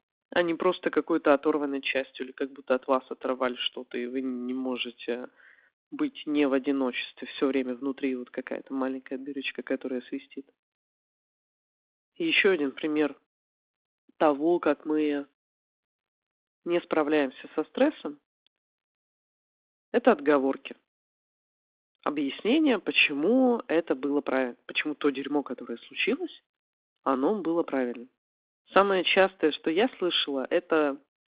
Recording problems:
phone-call audio

